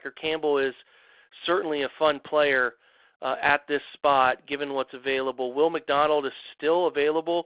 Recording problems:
phone-call audio; nothing above 3.5 kHz

